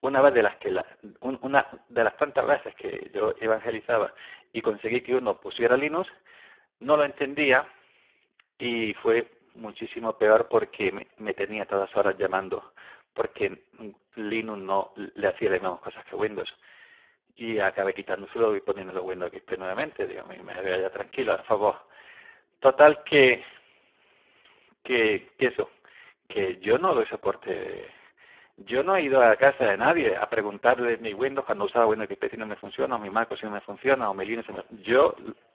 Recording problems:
phone-call audio; poor line

